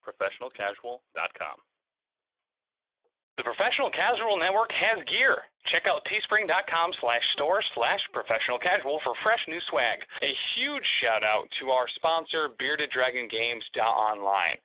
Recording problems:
phone-call audio; nothing above 3.5 kHz

